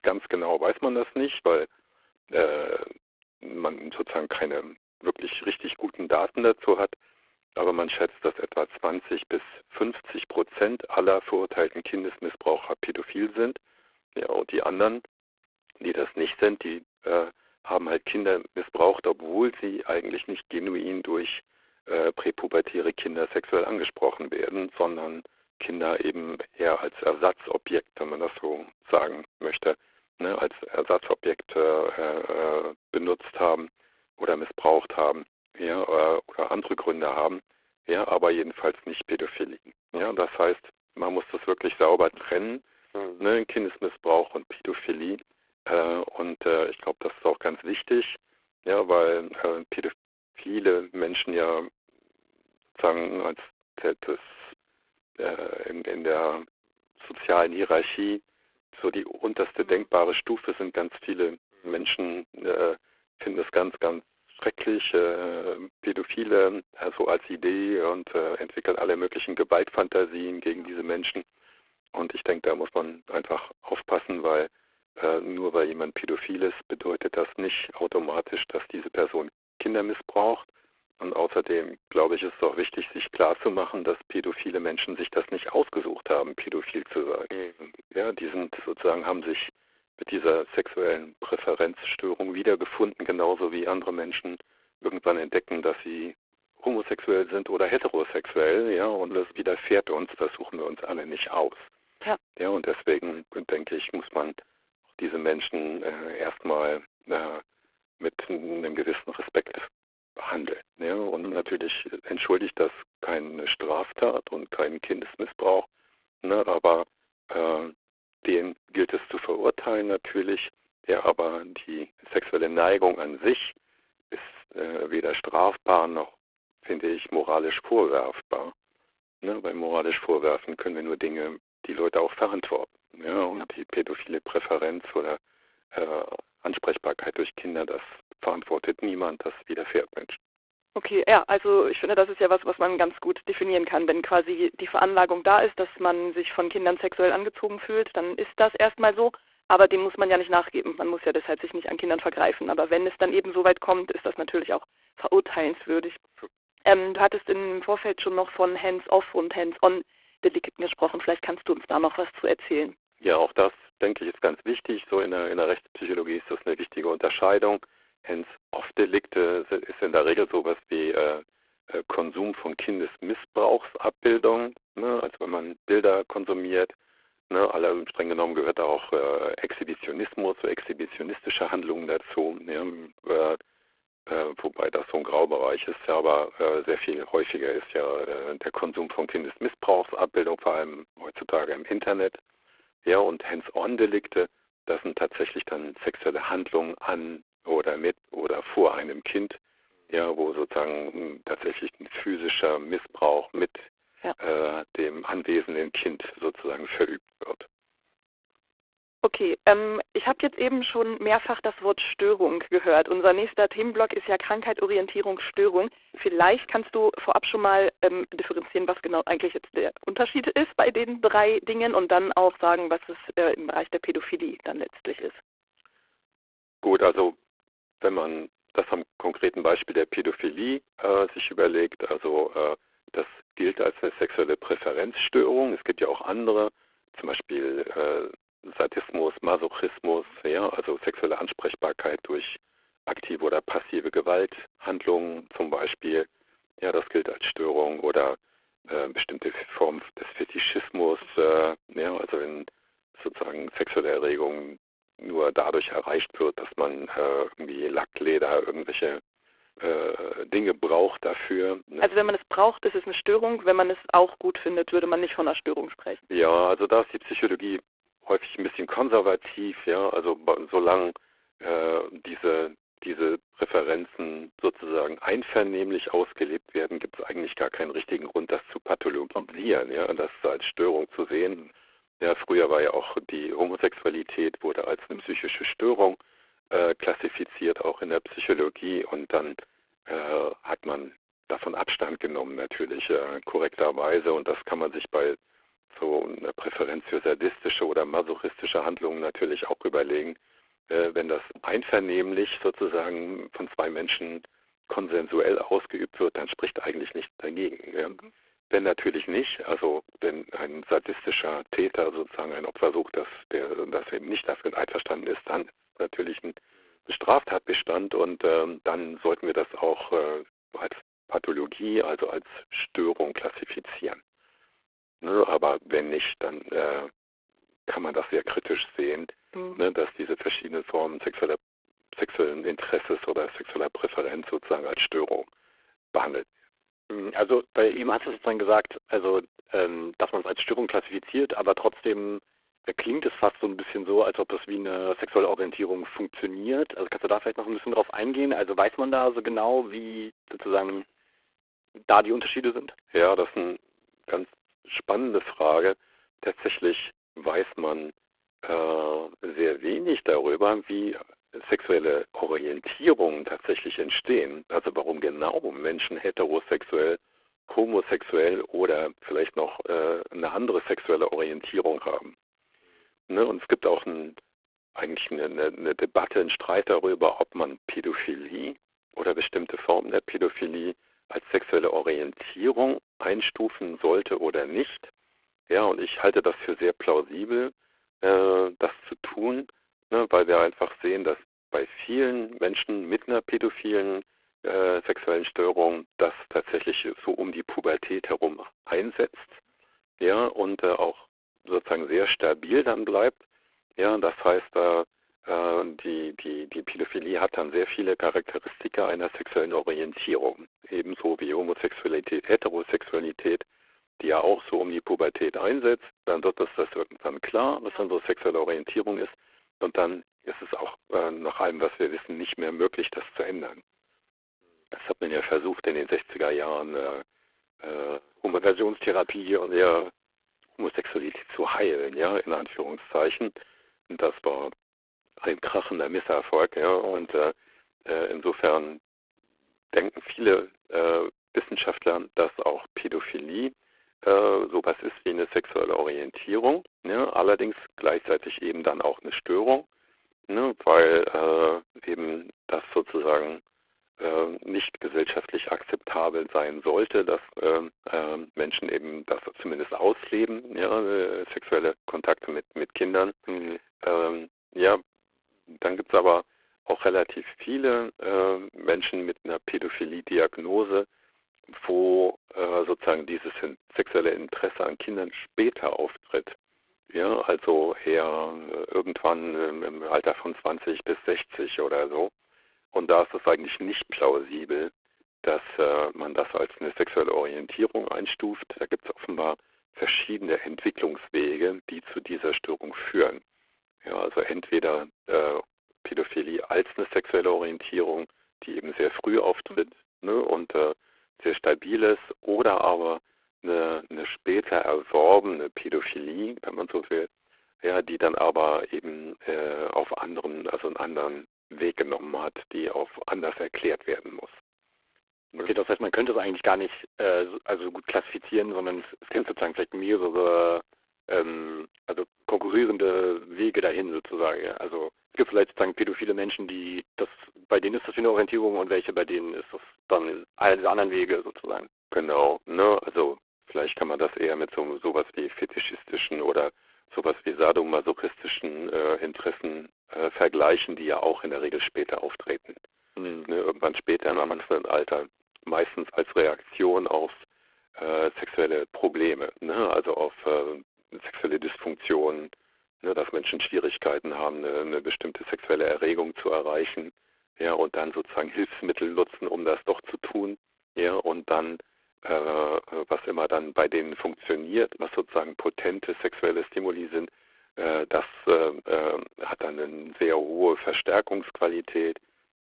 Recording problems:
phone-call audio; poor line

